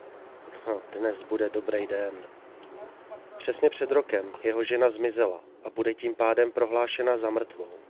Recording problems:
phone-call audio
wind in the background; faint; throughout; 20 dB below the speech

